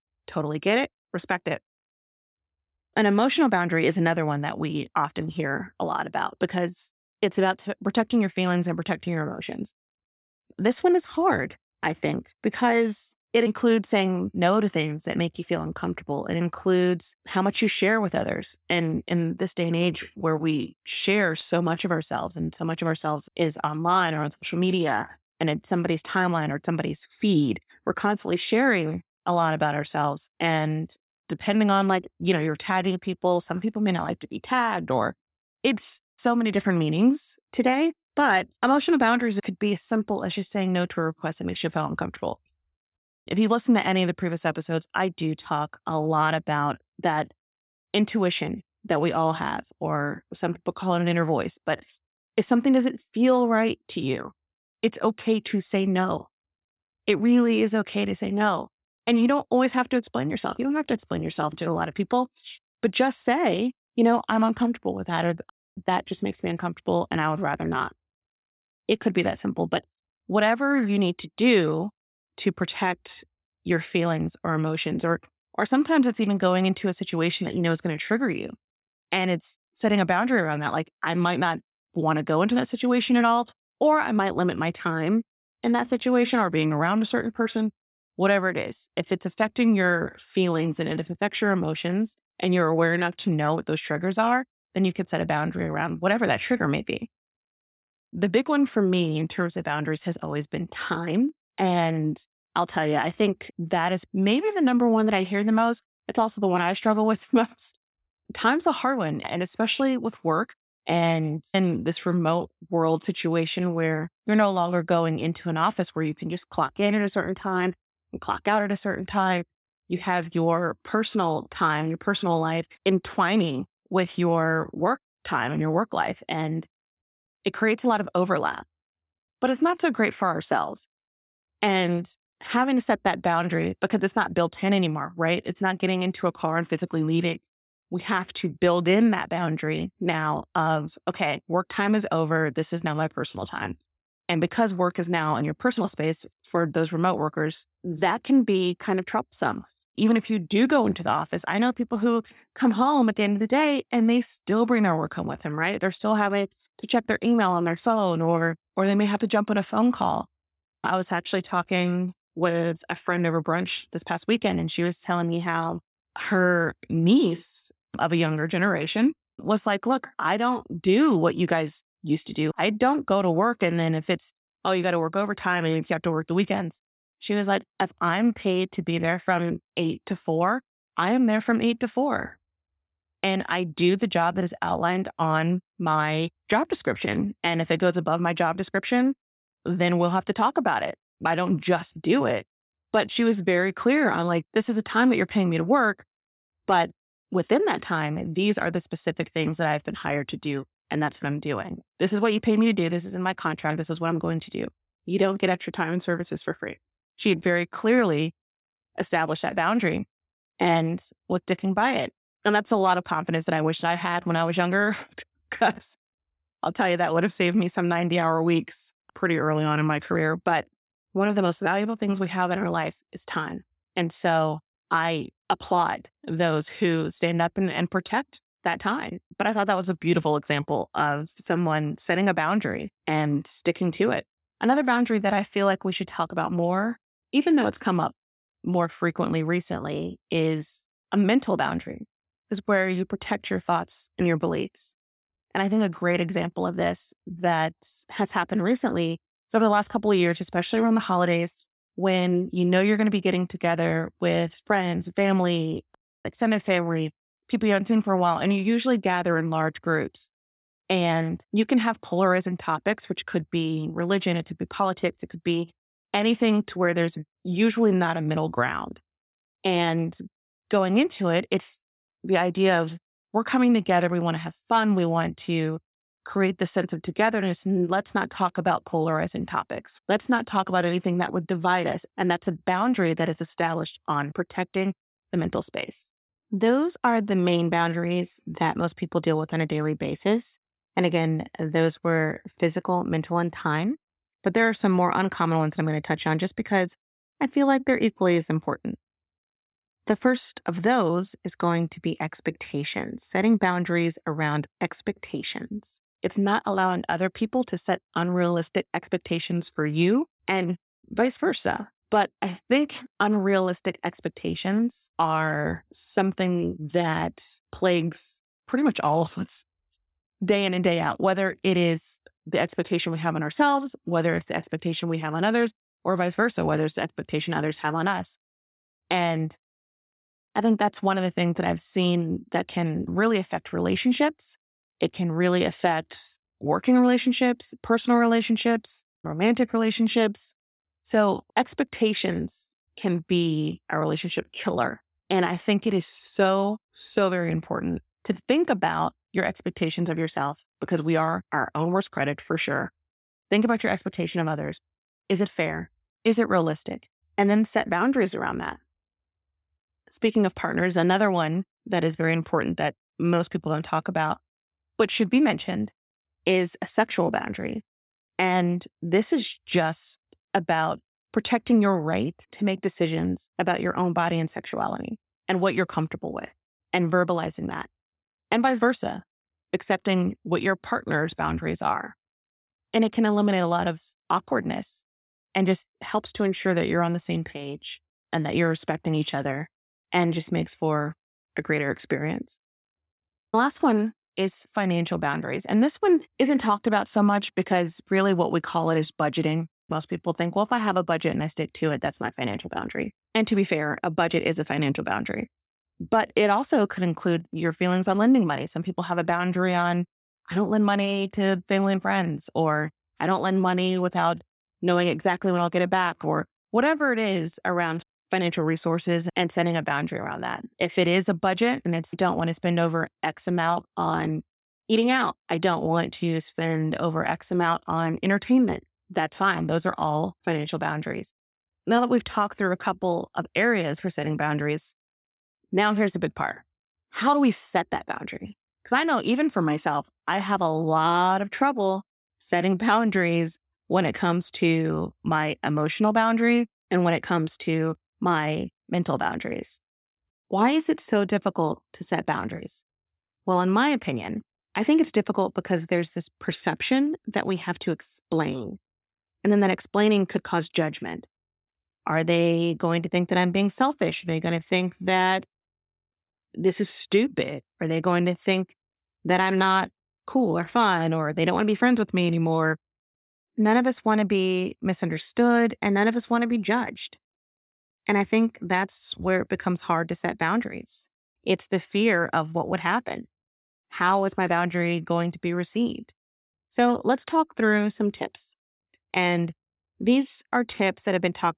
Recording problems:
high frequencies cut off; severe; nothing above 4 kHz

